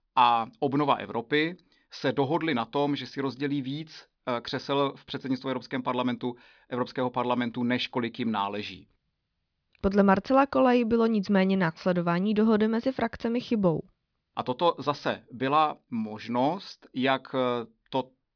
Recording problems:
high frequencies cut off; noticeable; nothing above 5.5 kHz

